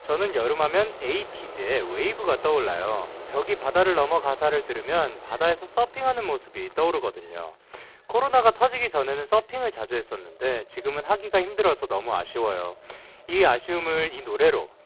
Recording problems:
phone-call audio; poor line; nothing above 4 kHz
wind in the background; noticeable; throughout; 20 dB below the speech

